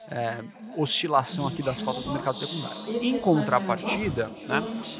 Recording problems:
high frequencies cut off; severe; nothing above 4 kHz
echo of what is said; noticeable; throughout; 480 ms later, 10 dB below the speech
background chatter; loud; throughout; 3 voices, 7 dB below the speech

